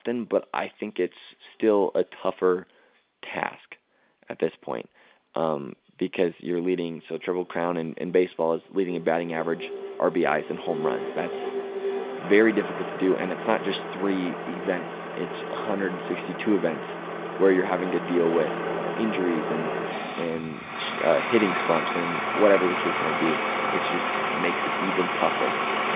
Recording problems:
phone-call audio; nothing above 3.5 kHz
traffic noise; loud; throughout; 2 dB below the speech

